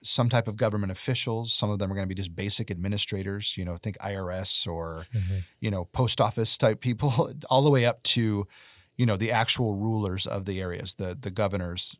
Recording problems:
high frequencies cut off; severe; nothing above 4 kHz

